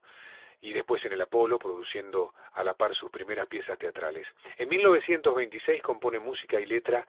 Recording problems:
phone-call audio; nothing above 3.5 kHz

